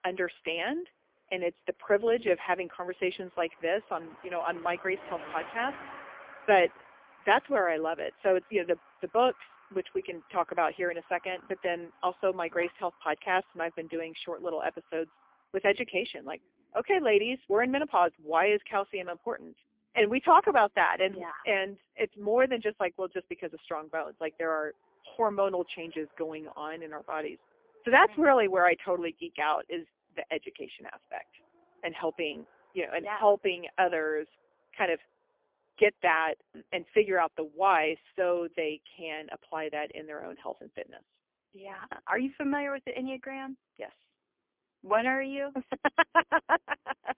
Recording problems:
phone-call audio; poor line; nothing above 3 kHz
traffic noise; faint; throughout; 25 dB below the speech

